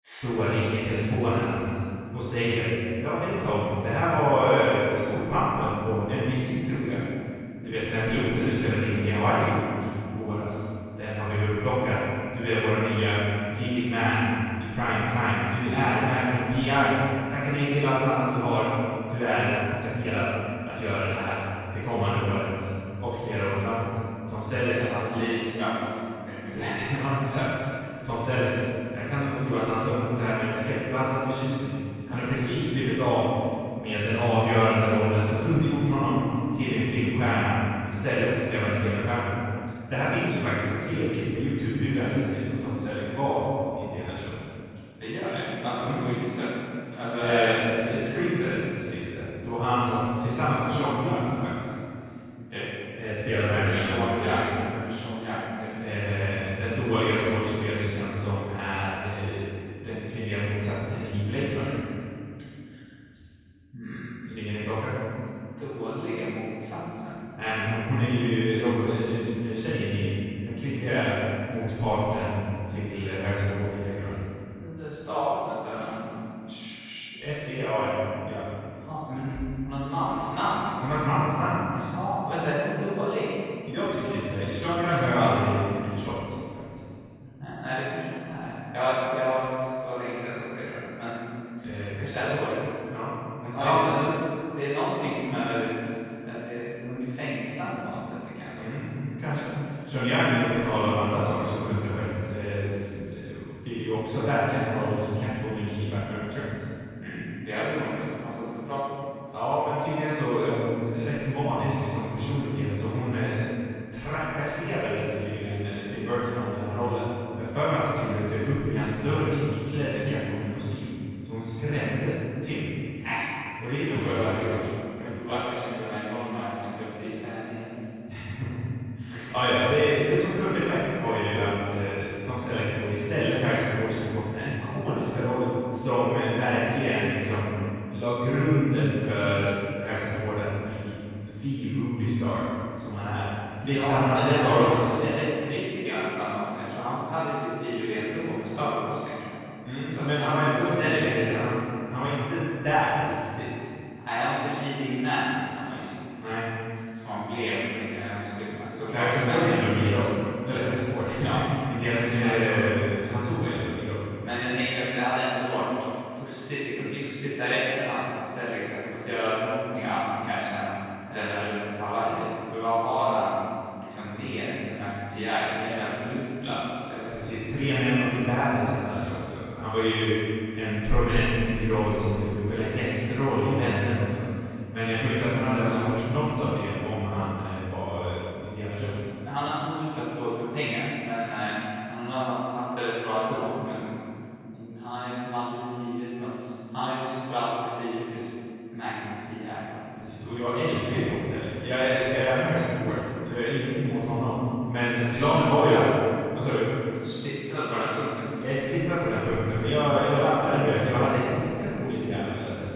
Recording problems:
room echo; strong; dies away in 2.6 s
off-mic speech; far
high frequencies cut off; severe; nothing above 4 kHz
uneven, jittery; strongly; from 7.5 s to 2:04

